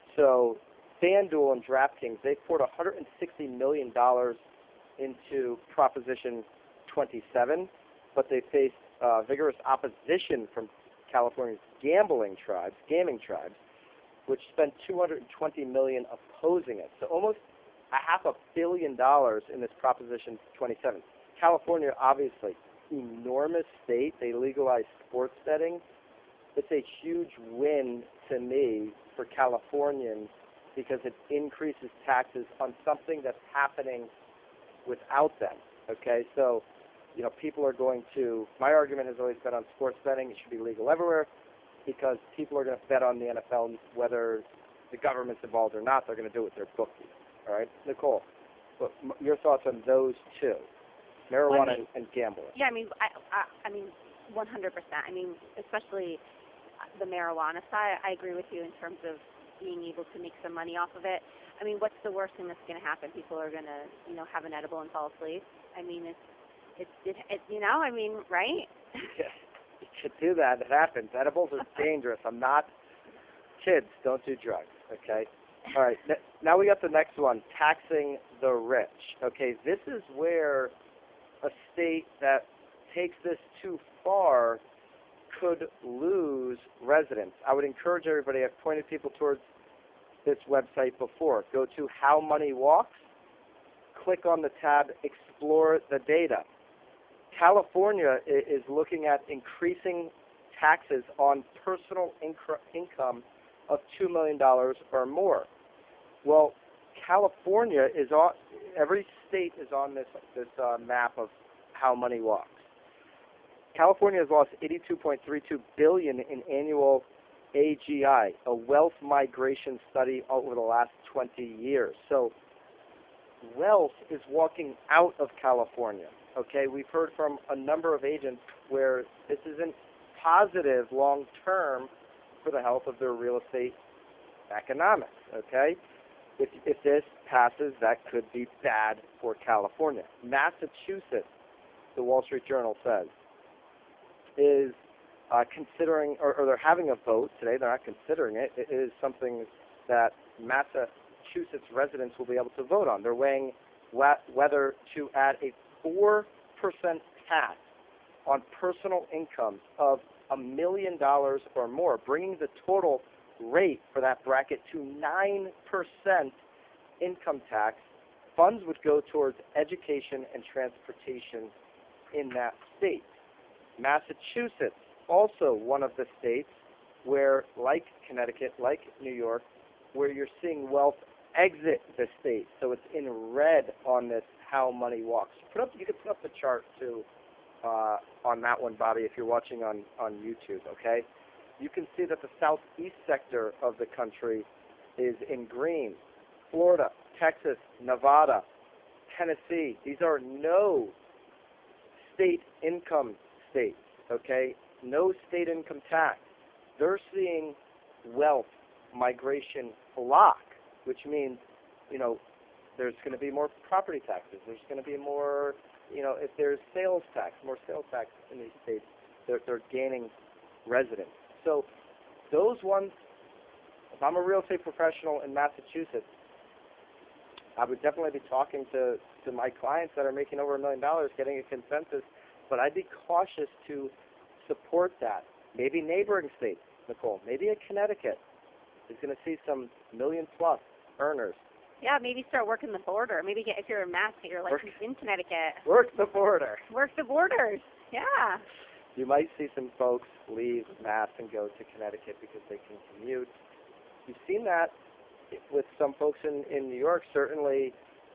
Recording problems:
phone-call audio; poor line
hiss; faint; throughout; 25 dB below the speech

